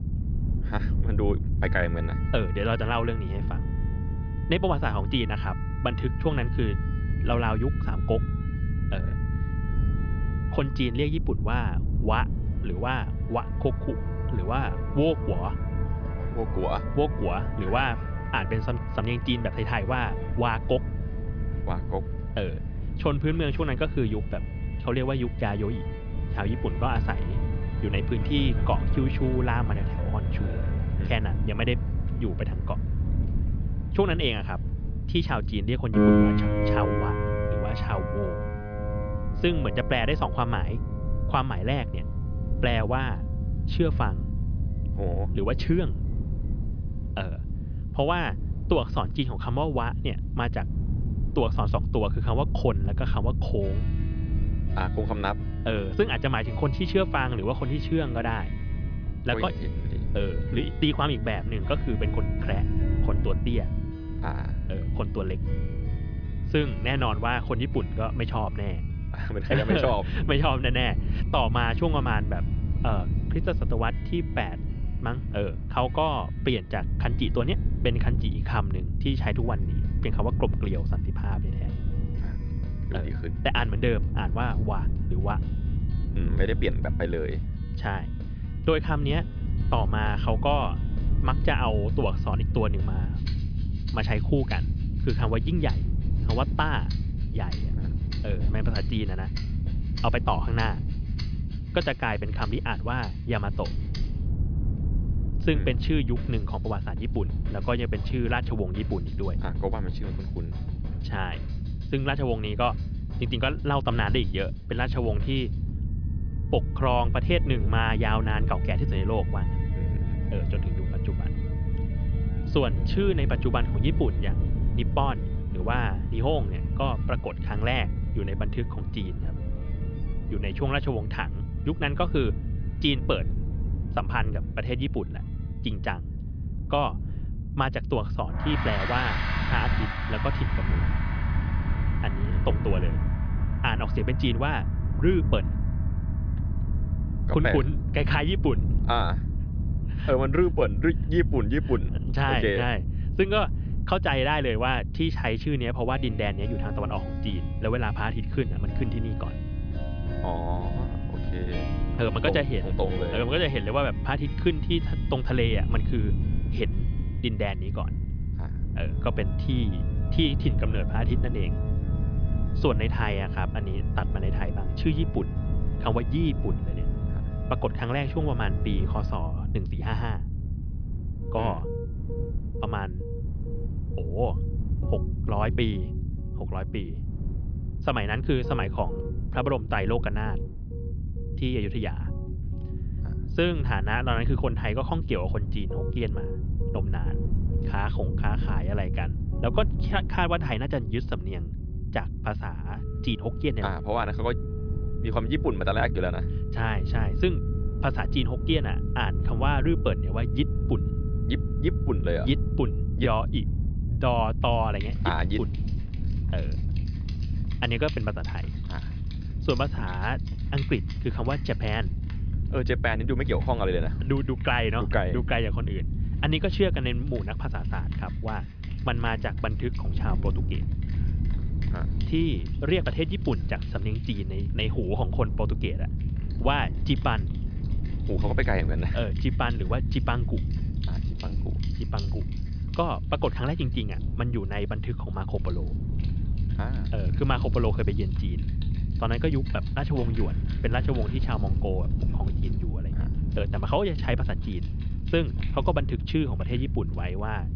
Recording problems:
high frequencies cut off; noticeable; nothing above 5.5 kHz
background music; noticeable; throughout; 10 dB below the speech
low rumble; noticeable; throughout; 15 dB below the speech

